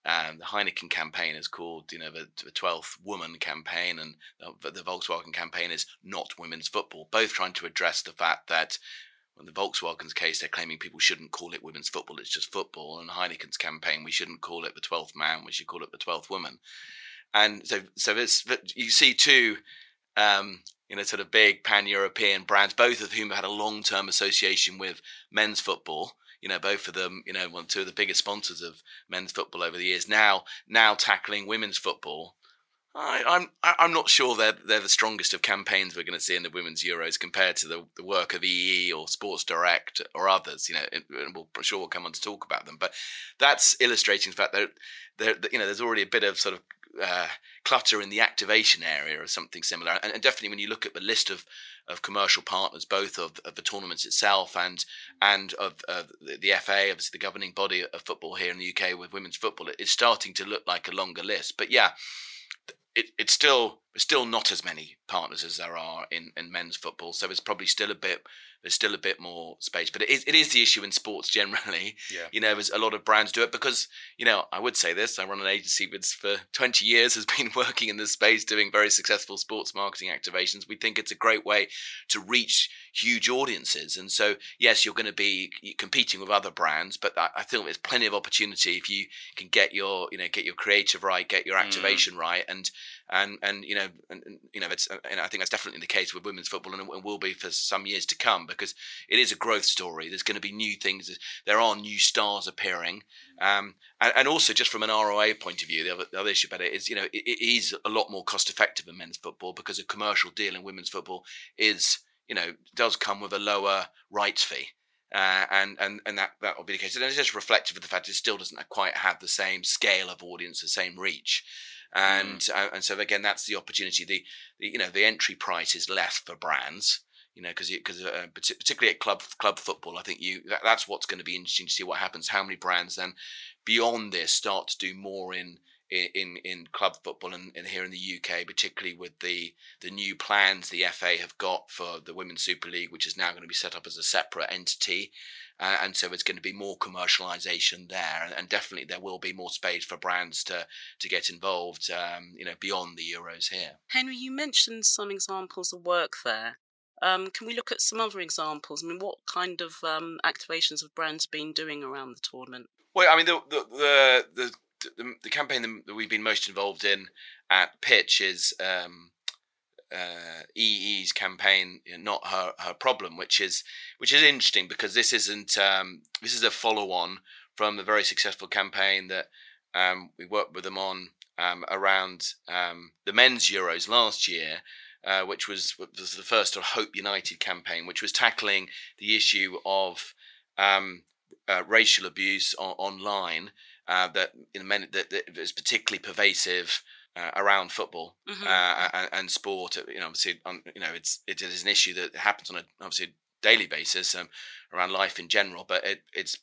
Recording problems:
thin; very; fading below 850 Hz
high frequencies cut off; noticeable; nothing above 8 kHz
uneven, jittery; strongly; from 50 s to 2:29

